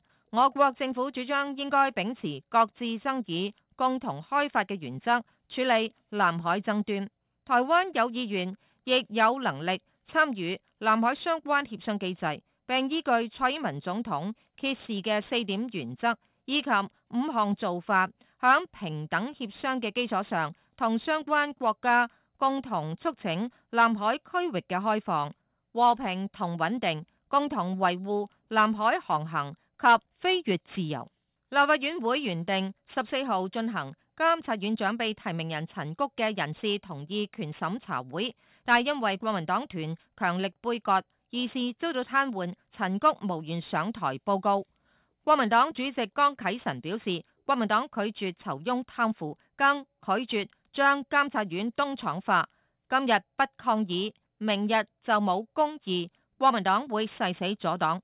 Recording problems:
high frequencies cut off; severe; nothing above 4 kHz

